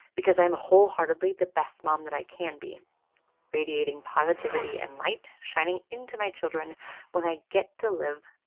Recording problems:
phone-call audio; poor line; nothing above 3 kHz
traffic noise; noticeable; throughout; 10 dB below the speech

